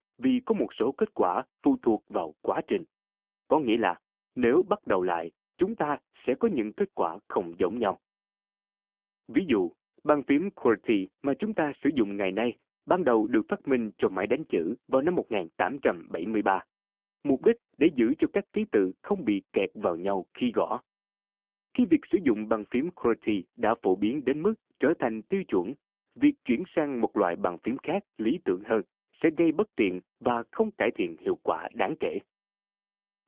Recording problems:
phone-call audio; poor line; nothing above 3 kHz

